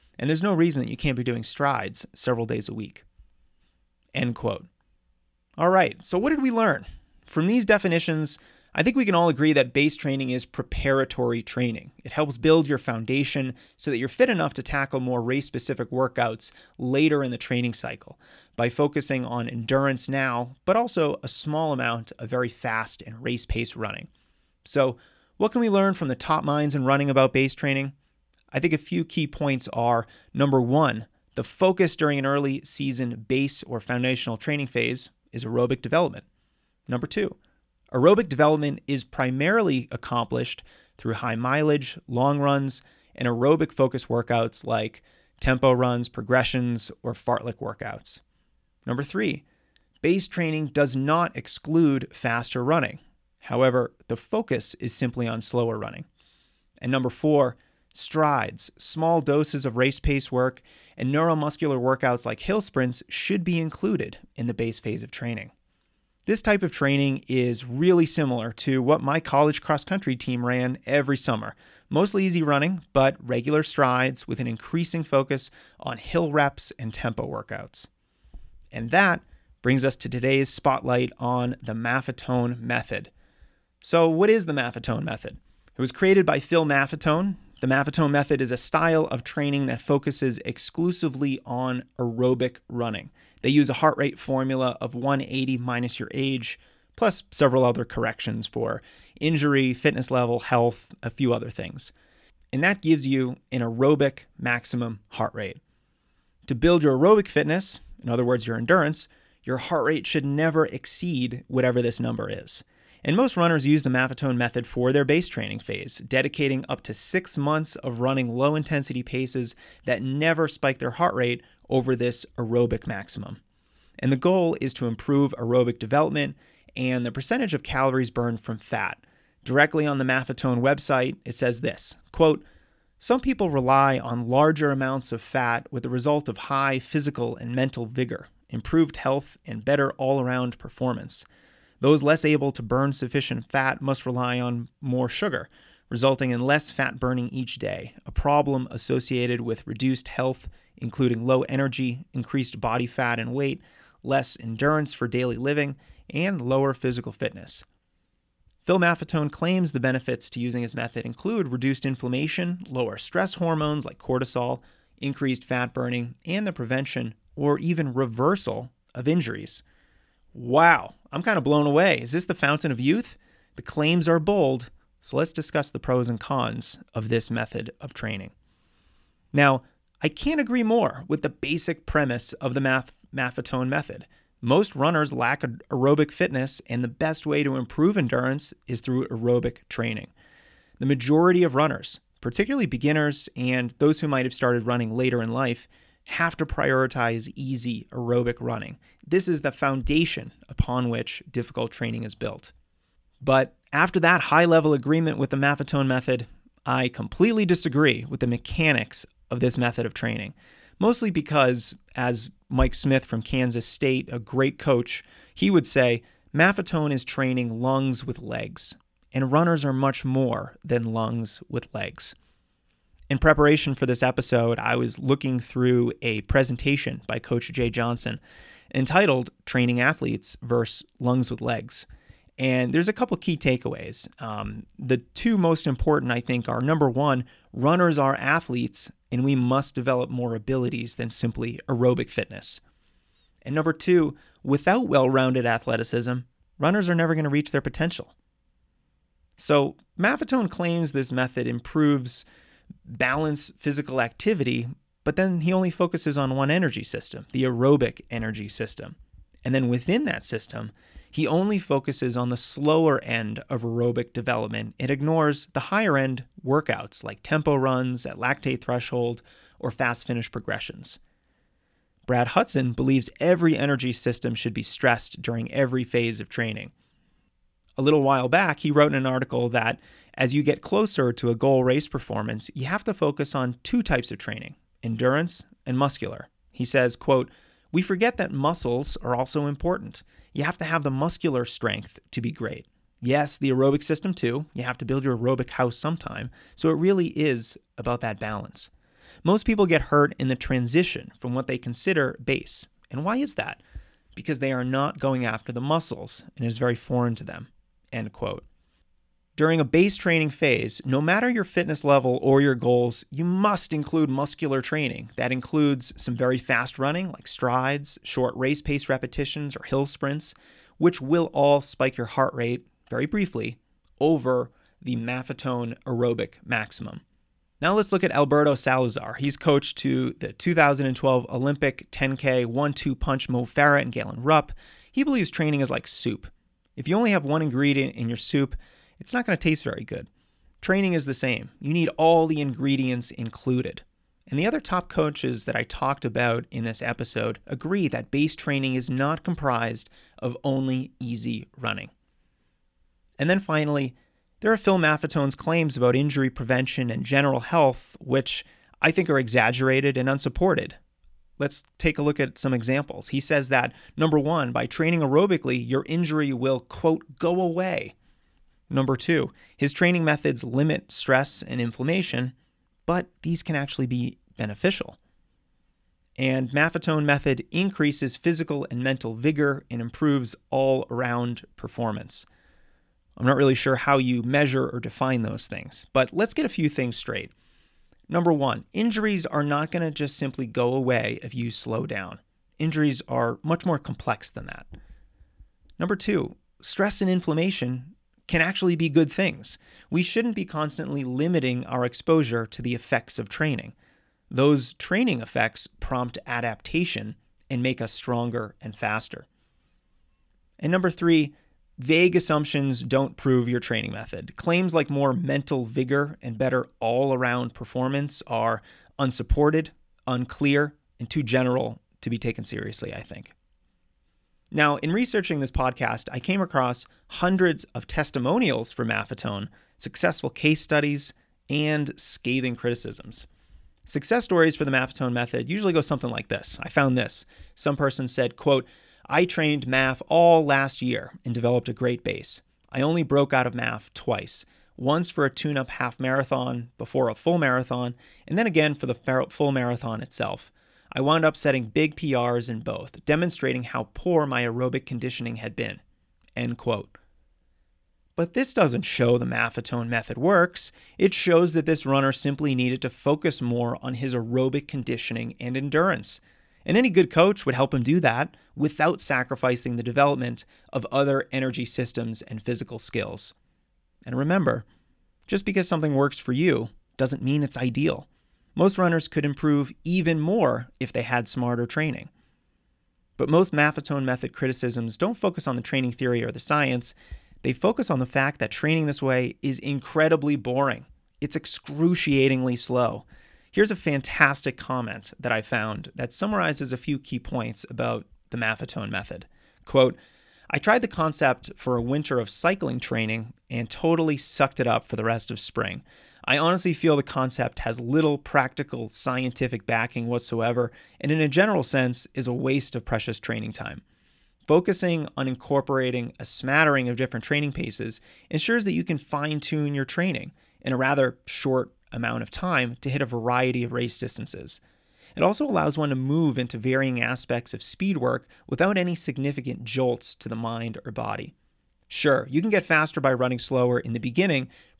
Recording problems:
high frequencies cut off; severe; nothing above 4 kHz

